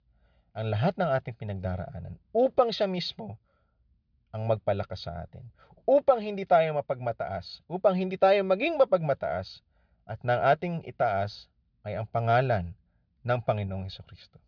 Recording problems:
high frequencies cut off; noticeable; nothing above 5.5 kHz

